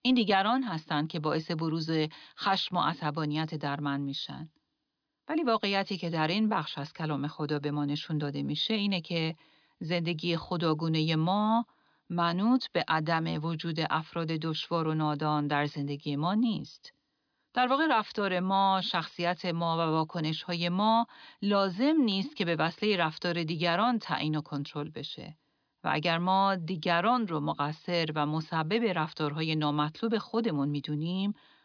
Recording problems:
high frequencies cut off; noticeable; nothing above 5.5 kHz

